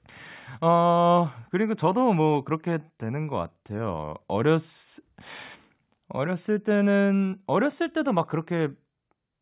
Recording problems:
high frequencies cut off; severe; nothing above 4 kHz

